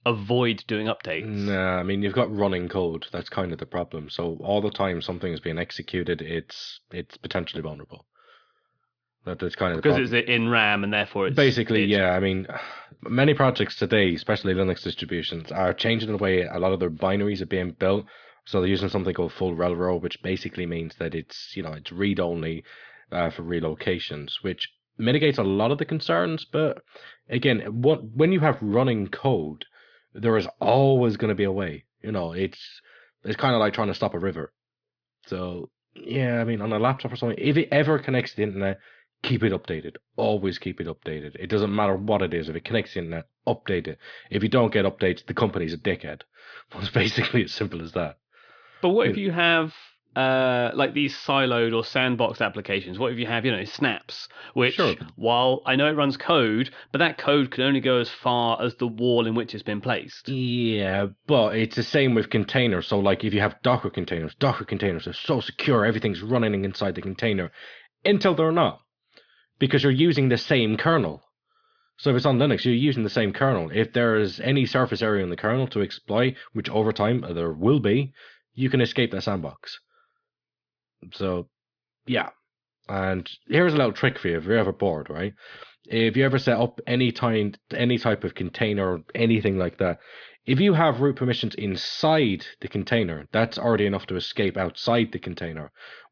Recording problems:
high frequencies cut off; noticeable; nothing above 5.5 kHz

